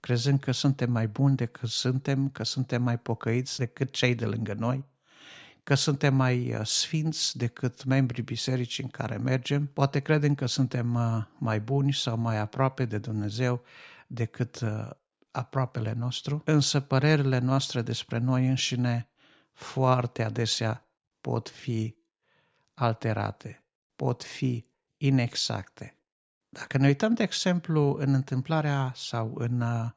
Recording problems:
high frequencies cut off; noticeable; nothing above 8 kHz

